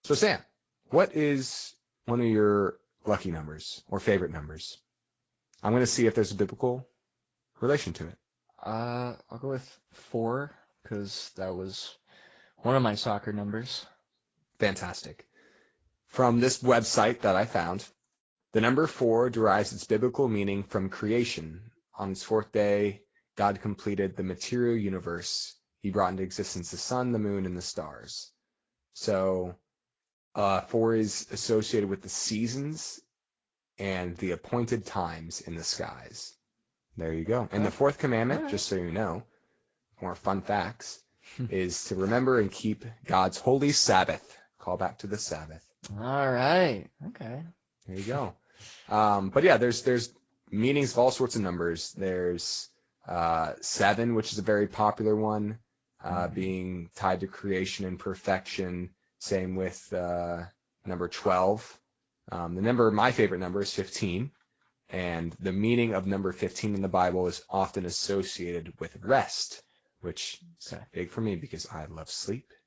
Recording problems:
high frequencies cut off; noticeable; nothing above 7.5 kHz
garbled, watery; slightly

